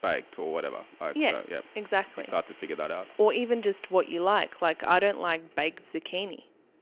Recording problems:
phone-call audio
wind in the background; faint; throughout; 25 dB below the speech

